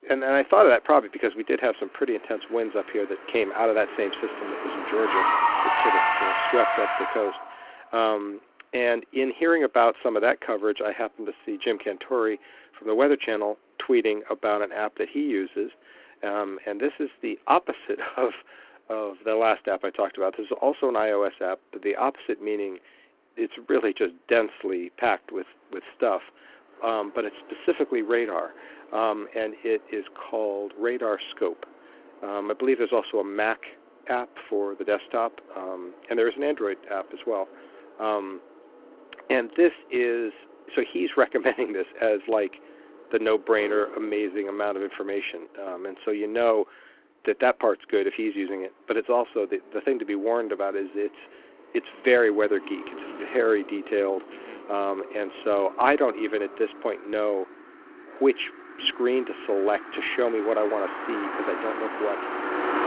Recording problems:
phone-call audio
traffic noise; loud; throughout; 3 dB below the speech

